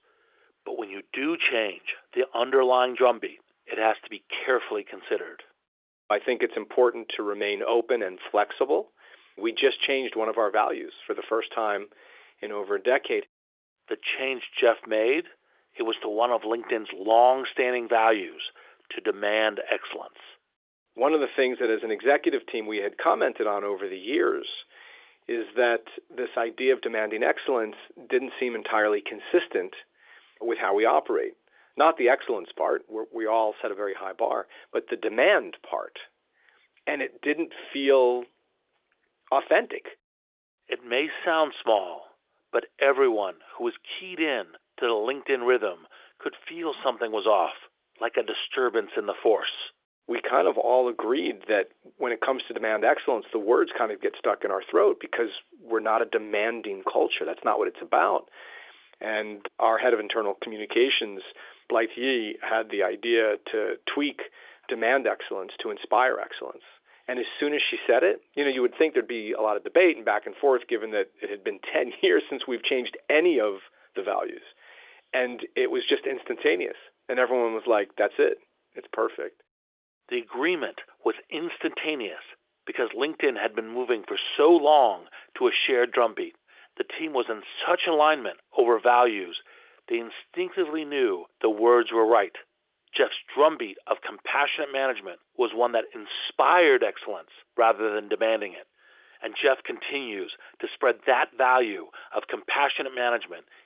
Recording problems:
phone-call audio; nothing above 3.5 kHz

